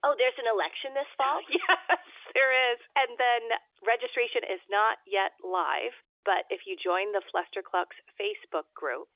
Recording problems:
phone-call audio; nothing above 3 kHz

